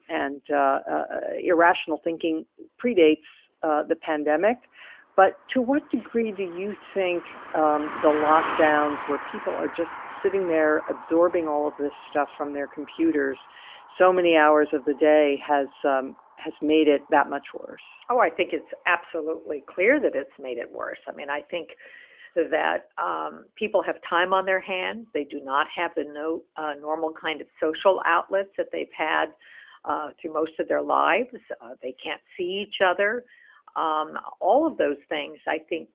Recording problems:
phone-call audio; nothing above 3 kHz
traffic noise; noticeable; throughout; 10 dB below the speech

